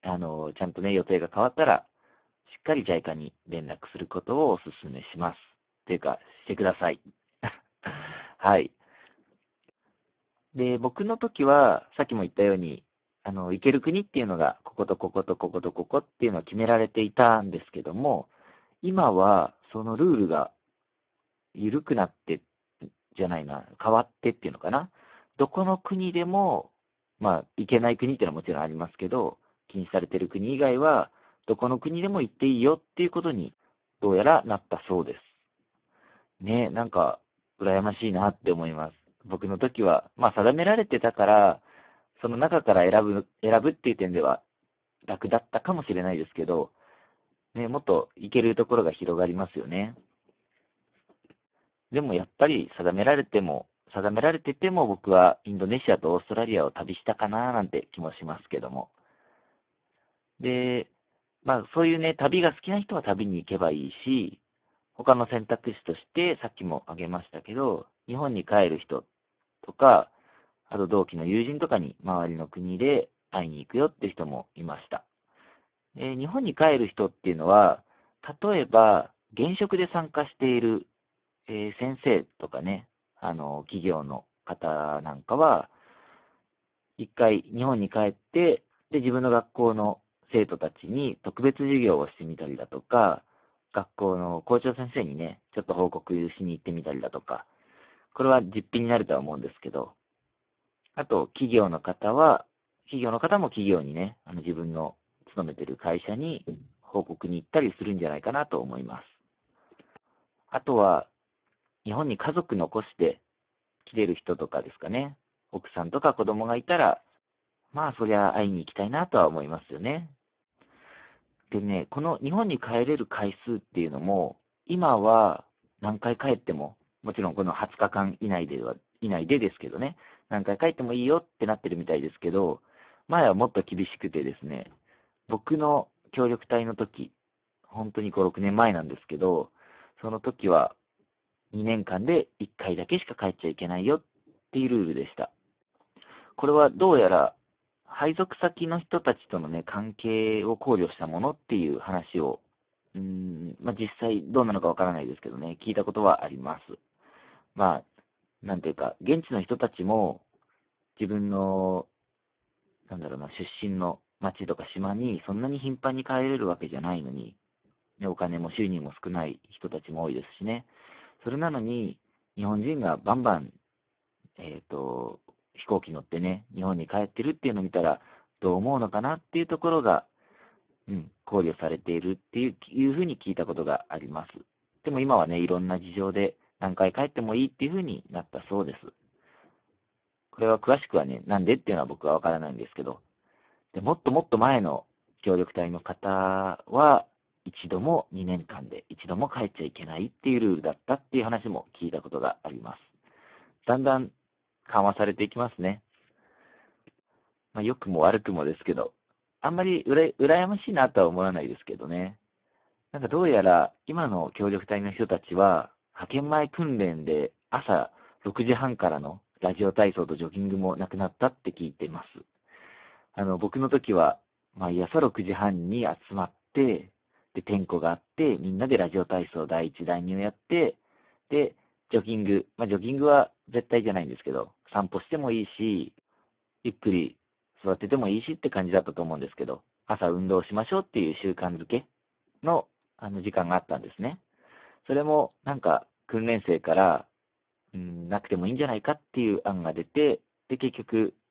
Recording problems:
phone-call audio; poor line

